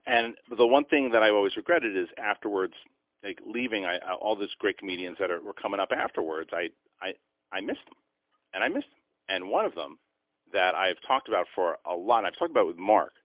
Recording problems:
phone-call audio; poor line; nothing above 3.5 kHz

